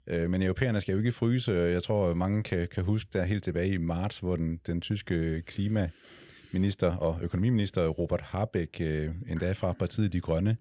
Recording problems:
high frequencies cut off; severe; nothing above 4 kHz

